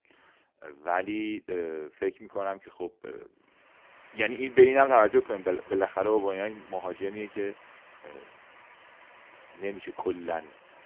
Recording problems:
phone-call audio; poor line; nothing above 3 kHz
traffic noise; faint; from 3.5 s on; 25 dB below the speech

